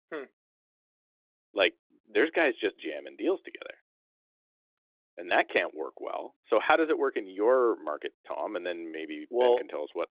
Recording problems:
phone-call audio; nothing above 3.5 kHz

